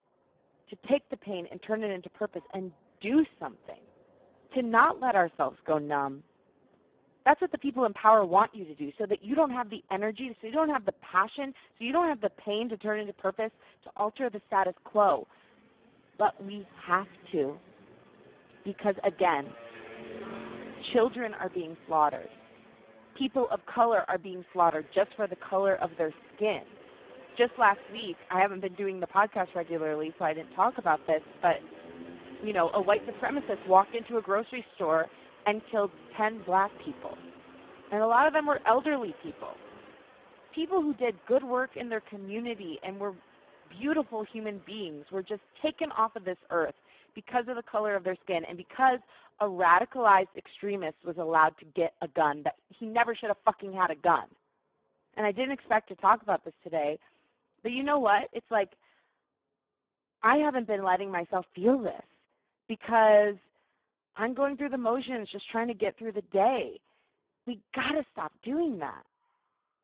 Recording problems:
phone-call audio; poor line
traffic noise; faint; throughout; 20 dB below the speech

